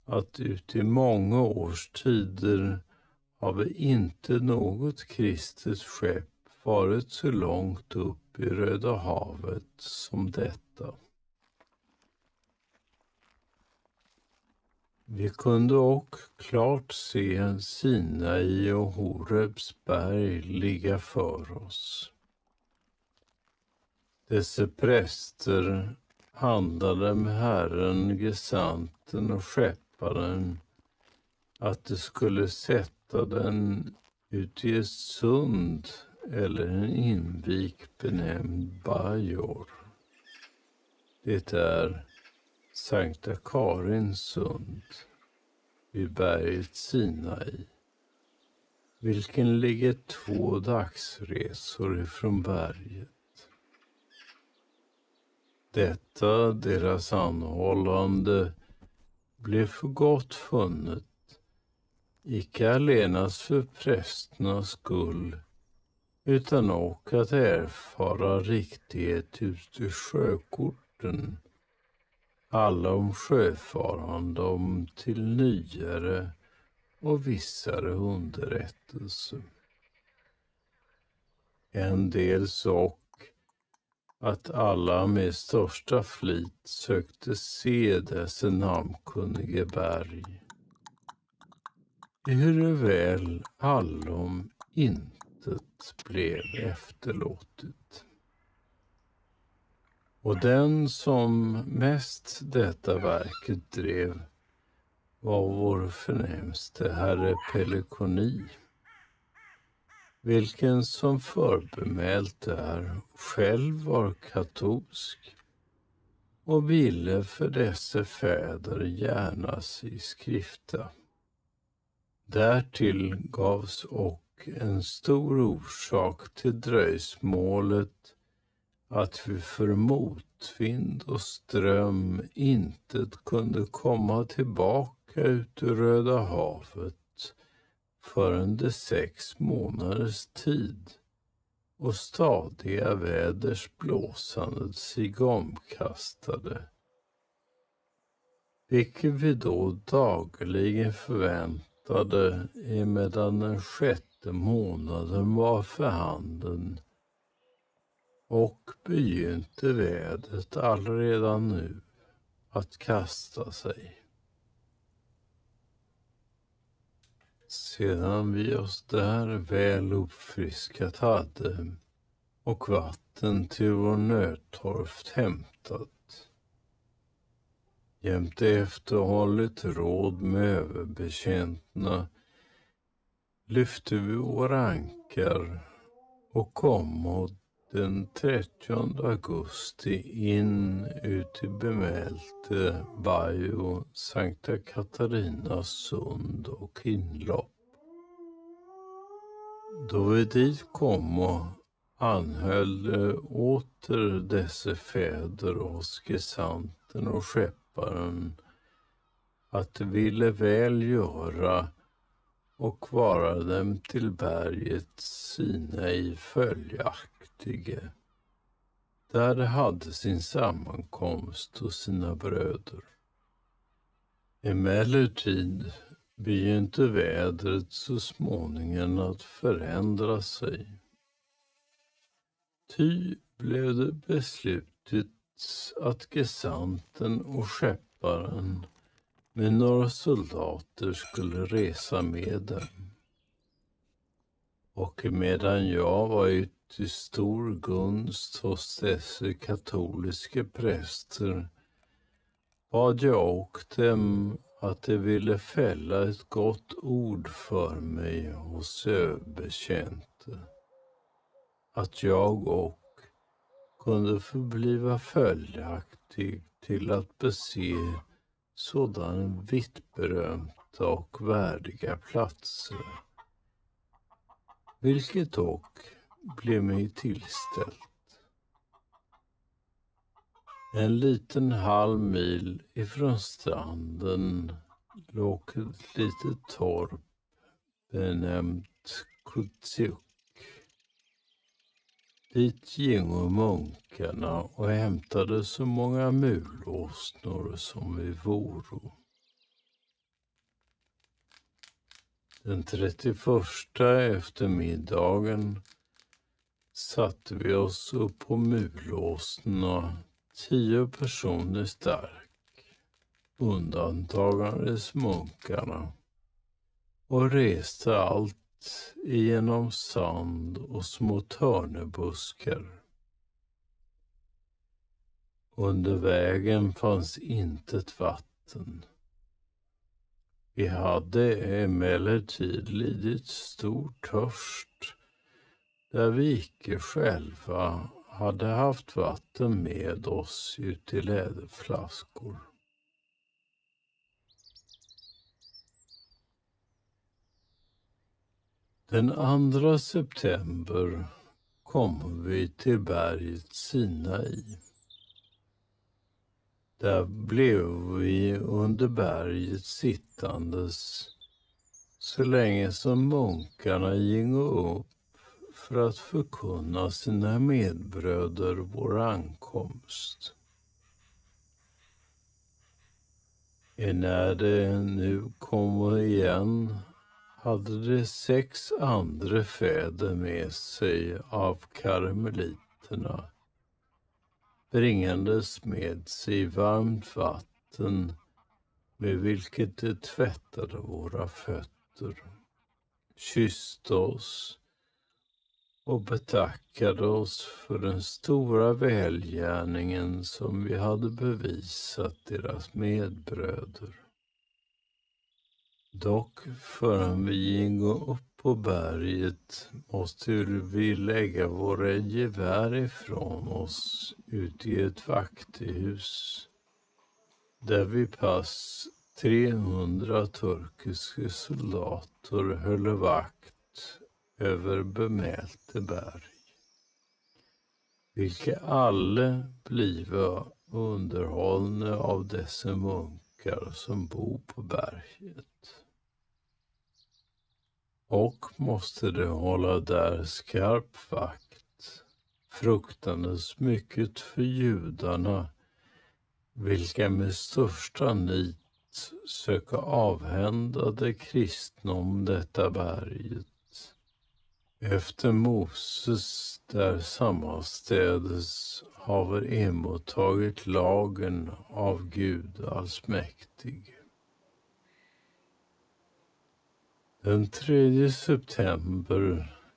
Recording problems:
wrong speed, natural pitch; too slow; 0.5 times normal speed
high frequencies cut off; noticeable; nothing above 8 kHz
animal sounds; faint; throughout; 25 dB below the speech

